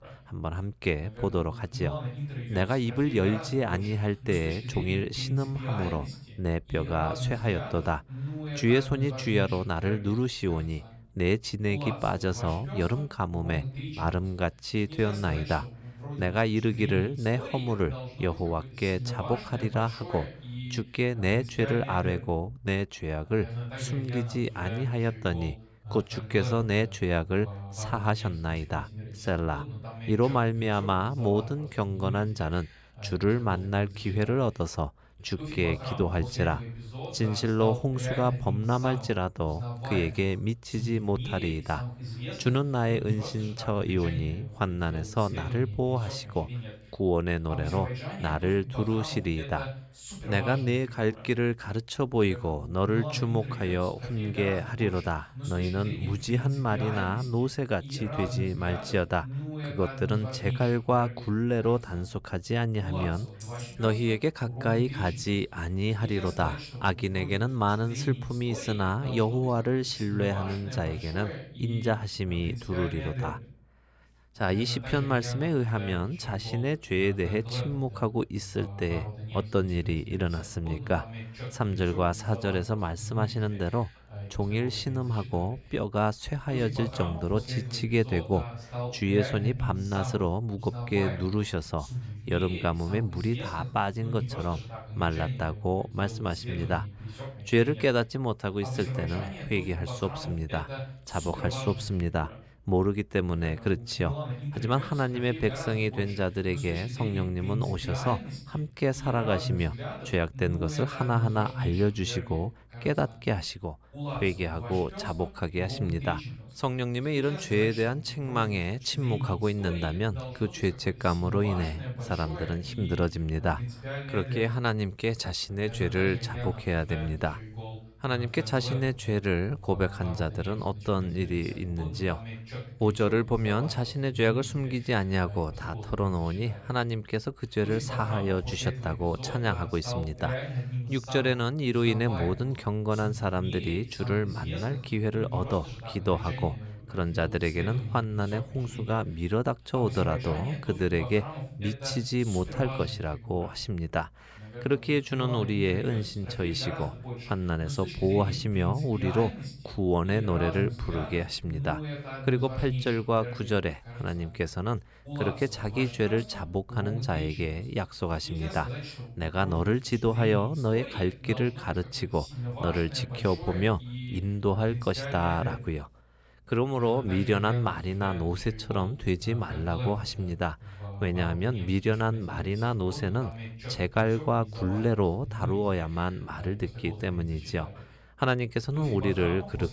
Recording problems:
high frequencies cut off; noticeable; nothing above 8 kHz
voice in the background; loud; throughout; 8 dB below the speech
jangling keys; faint; at 1:03; peak 15 dB below the speech

